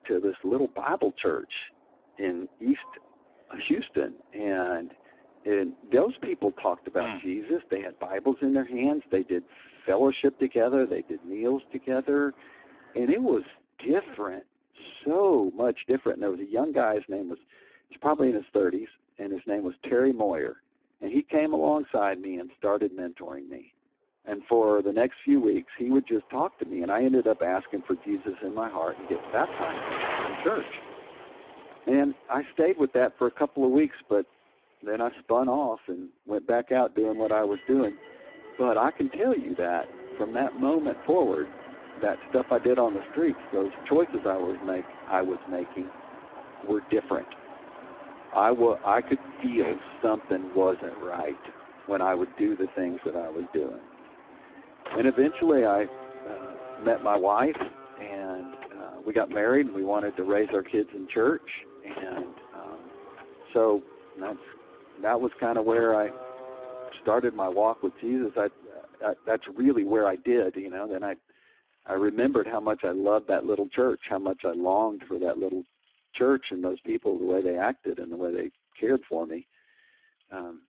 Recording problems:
phone-call audio; poor line
traffic noise; noticeable; throughout; 15 dB below the speech

